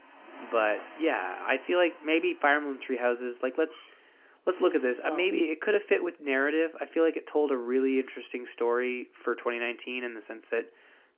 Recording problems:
phone-call audio; nothing above 3 kHz
traffic noise; faint; until 5 s; 20 dB below the speech

